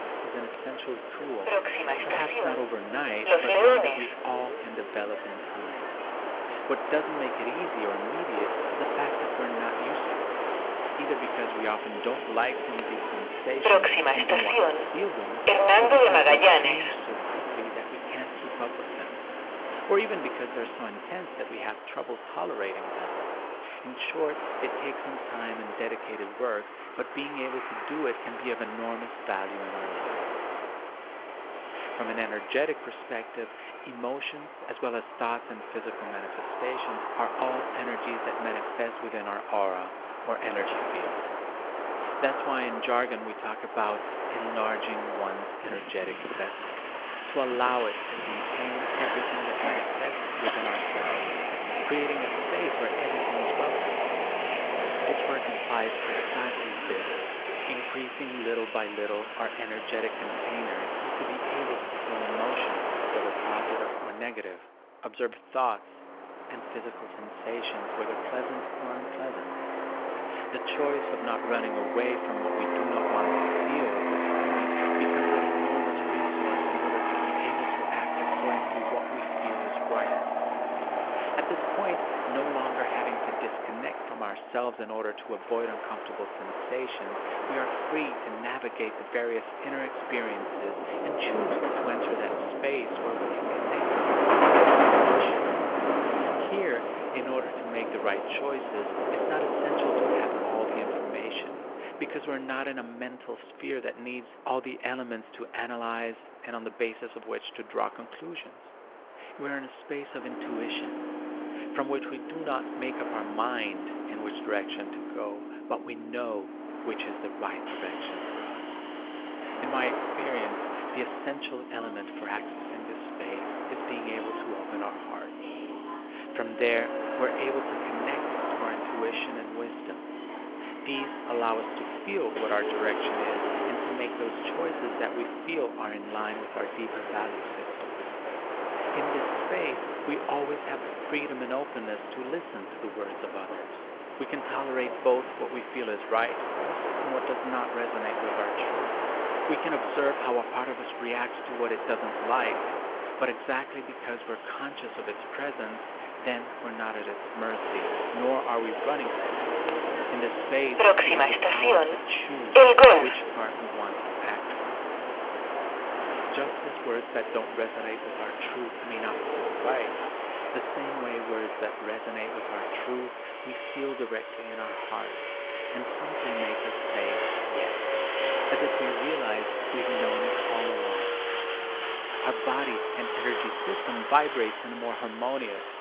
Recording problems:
phone-call audio
train or aircraft noise; very loud; throughout; 5 dB above the speech

